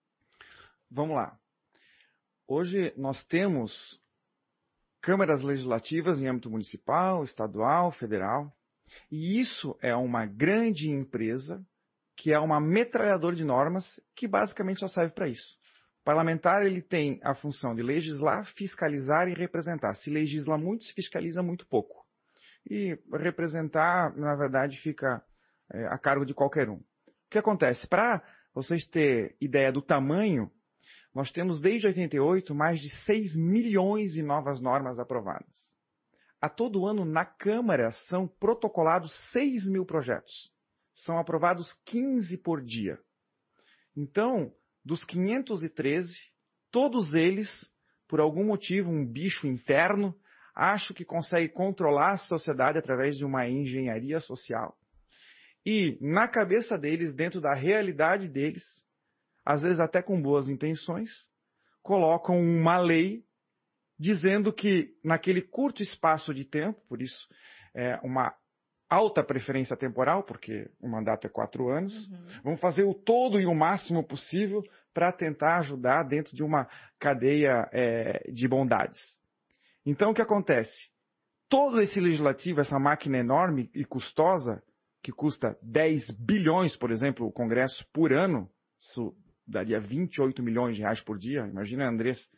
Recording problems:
high frequencies cut off; severe; nothing above 4 kHz
garbled, watery; slightly

